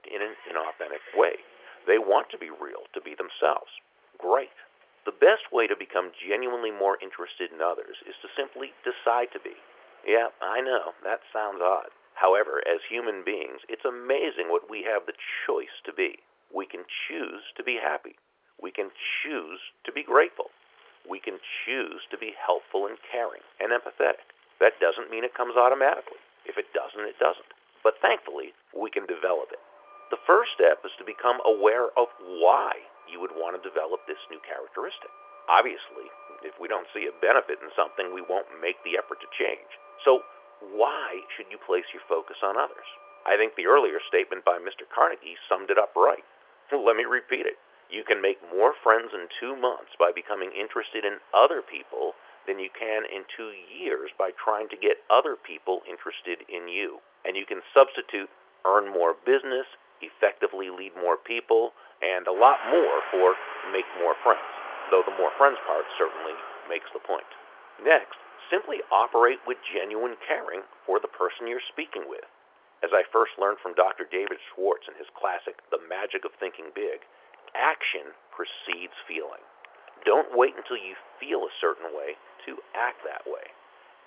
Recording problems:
phone-call audio; nothing above 3.5 kHz
traffic noise; noticeable; throughout; 20 dB below the speech

